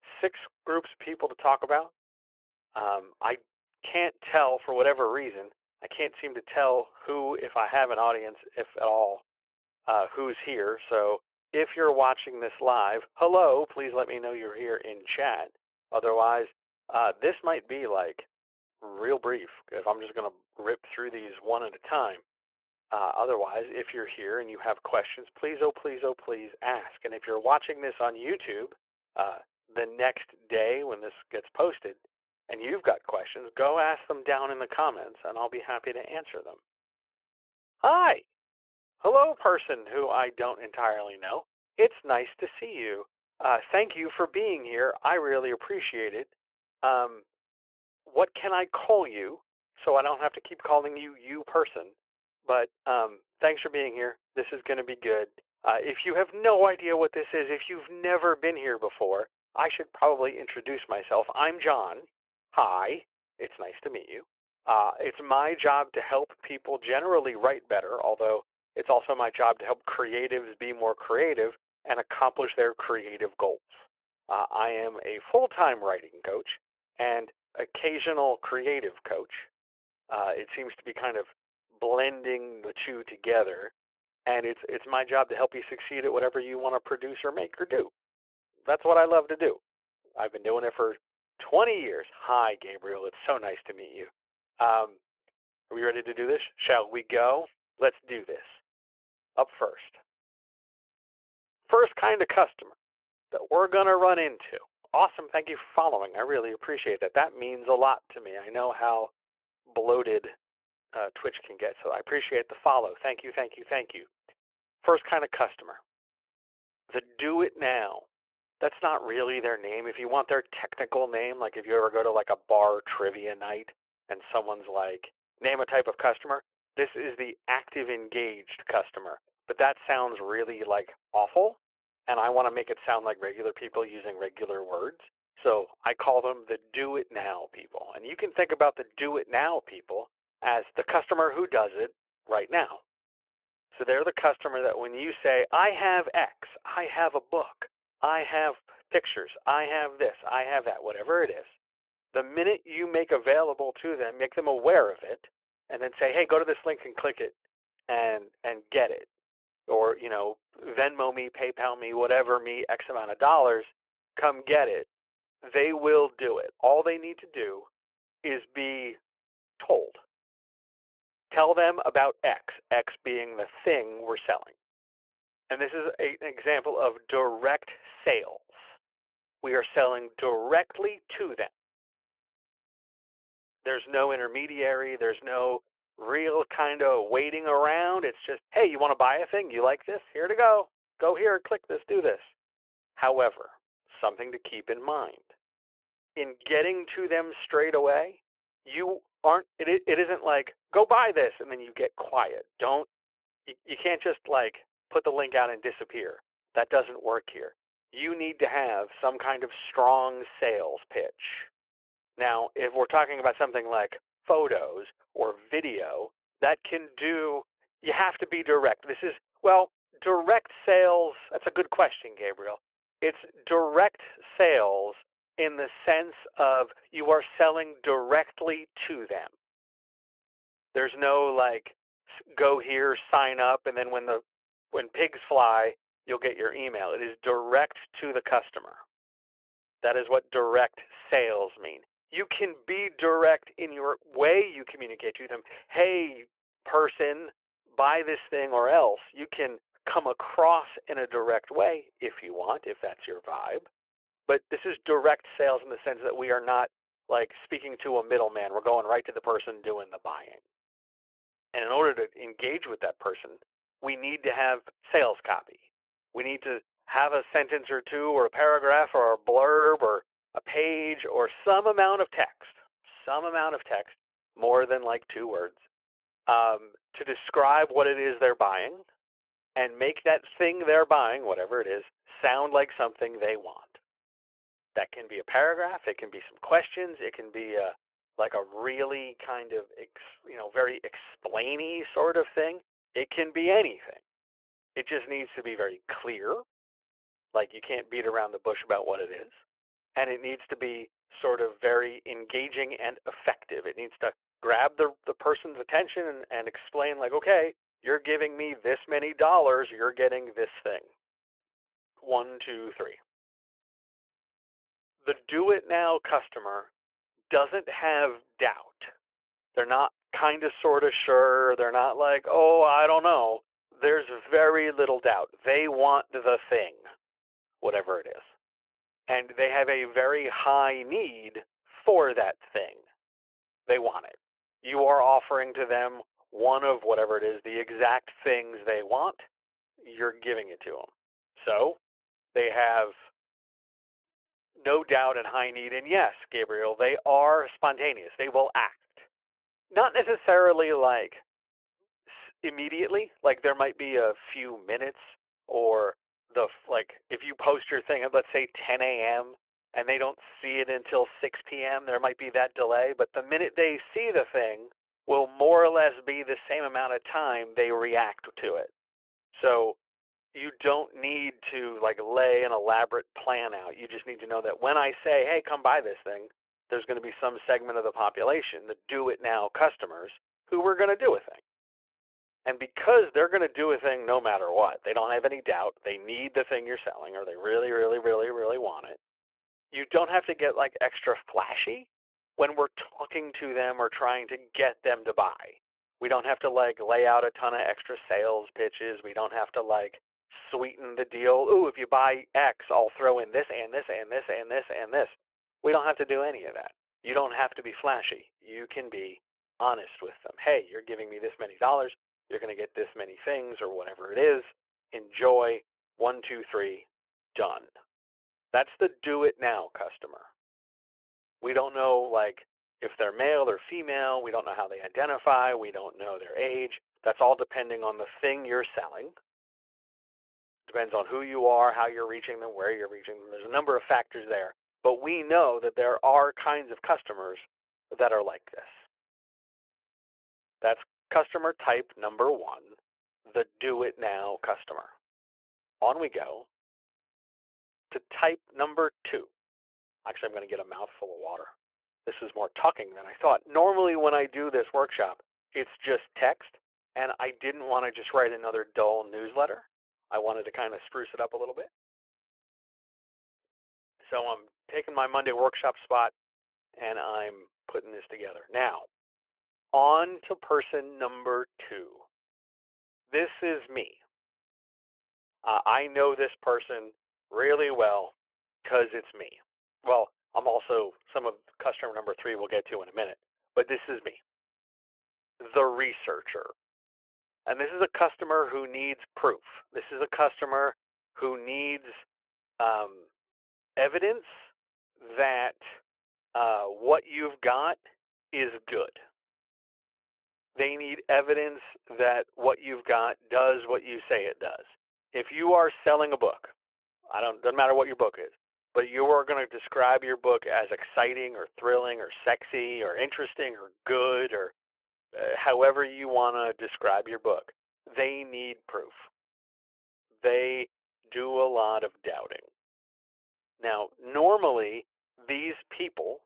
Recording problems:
phone-call audio

